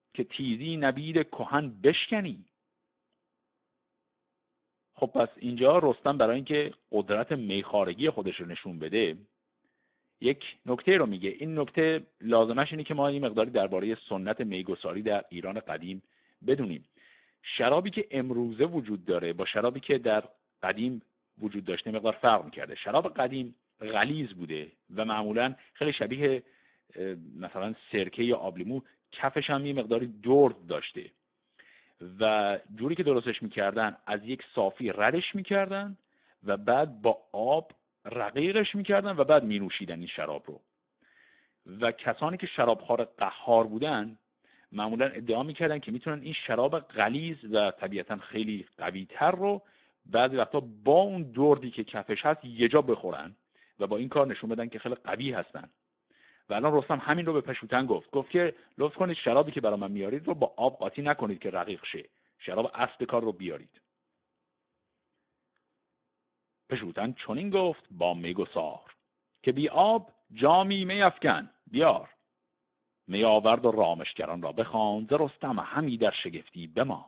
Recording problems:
phone-call audio

